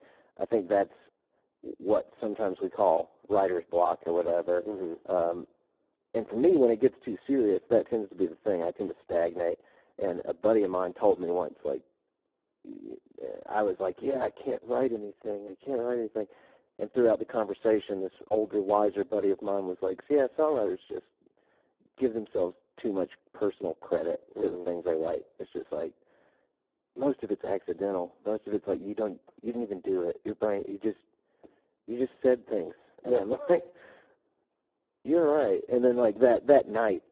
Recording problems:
phone-call audio; poor line; nothing above 3.5 kHz
muffled; very slightly; fading above 1.5 kHz

